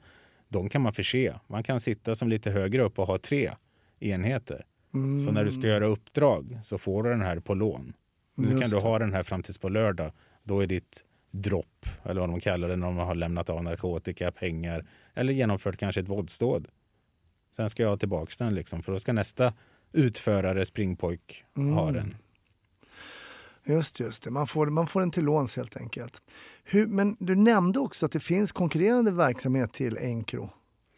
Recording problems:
high frequencies cut off; severe; nothing above 4 kHz

